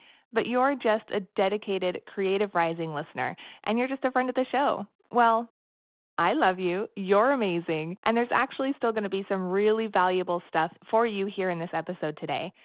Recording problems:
phone-call audio

